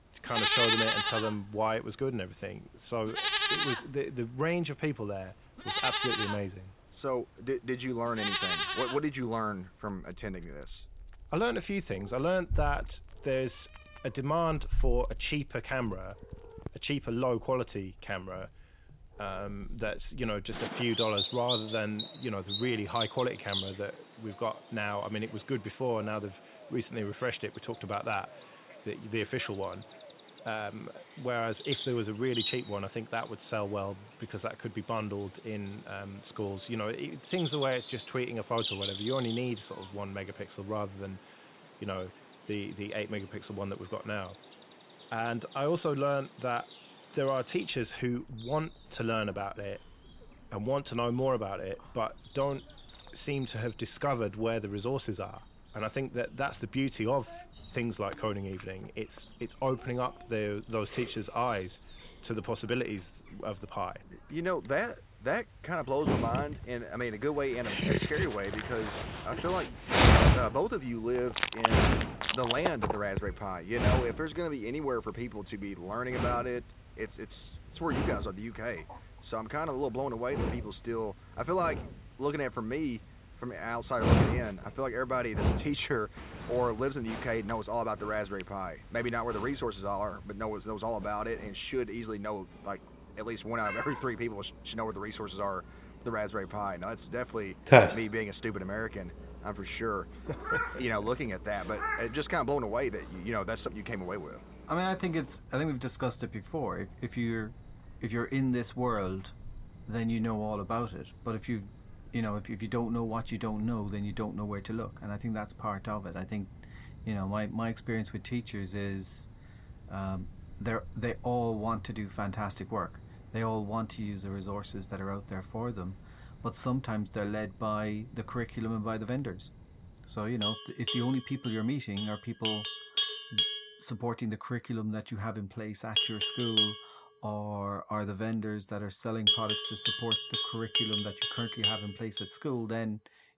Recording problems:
high frequencies cut off; severe; nothing above 4 kHz
animal sounds; very loud; throughout; 3 dB above the speech

